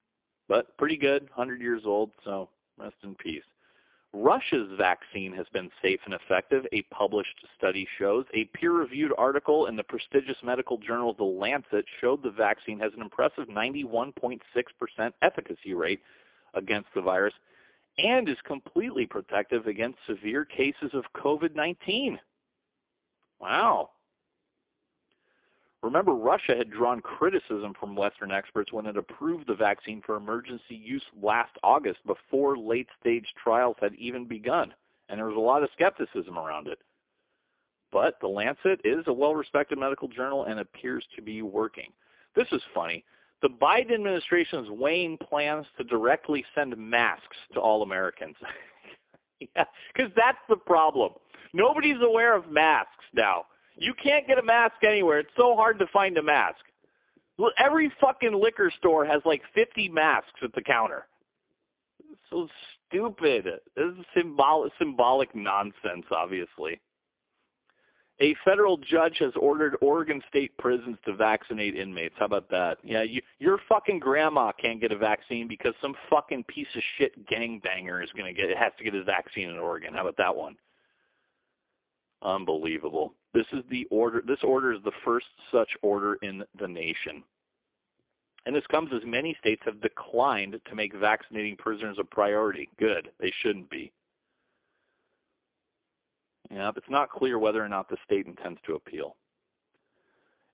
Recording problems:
phone-call audio; poor line; nothing above 3.5 kHz

